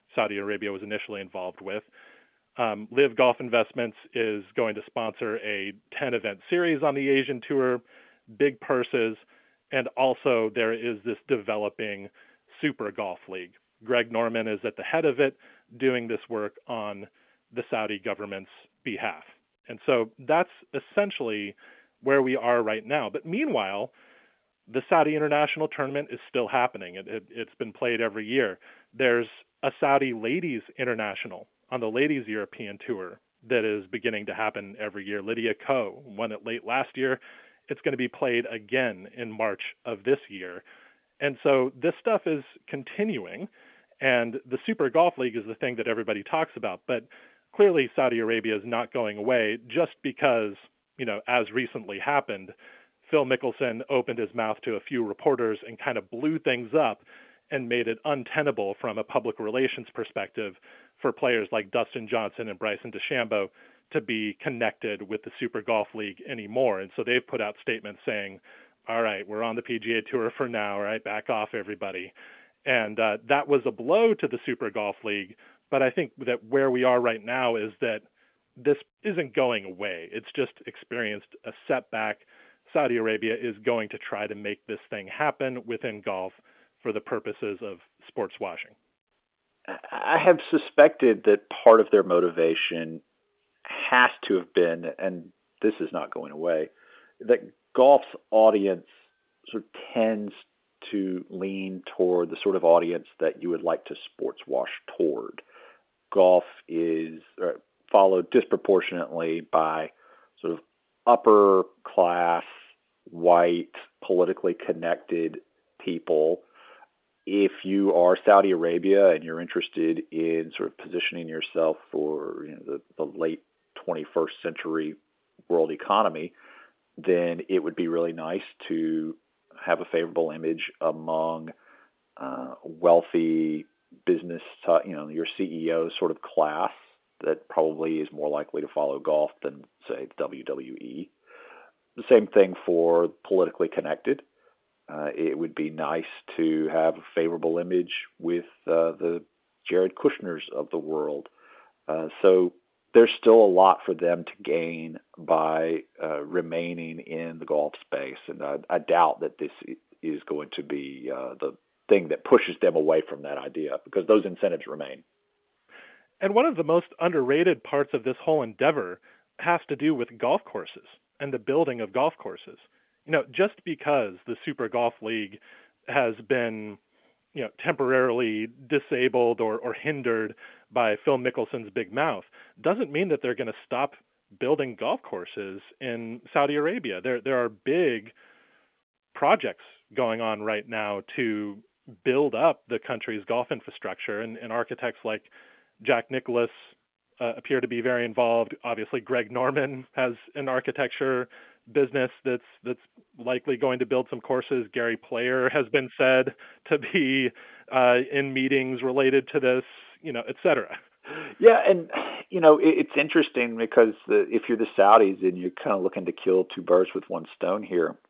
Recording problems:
phone-call audio

